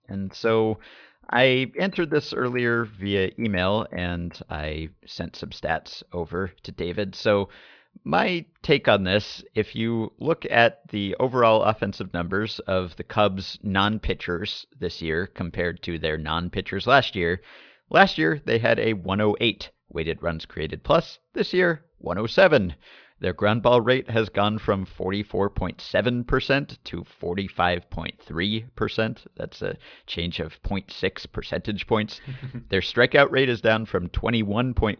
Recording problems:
high frequencies cut off; noticeable; nothing above 5.5 kHz

